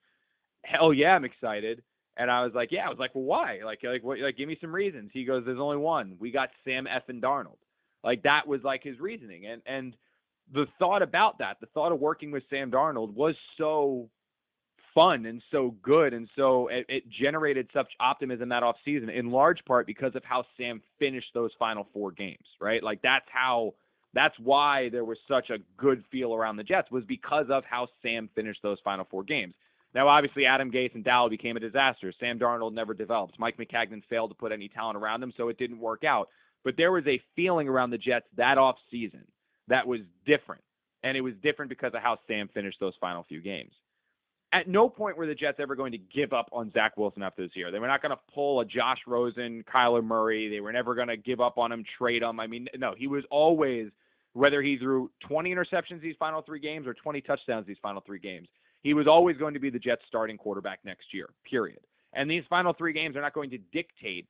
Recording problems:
phone-call audio; nothing above 3.5 kHz

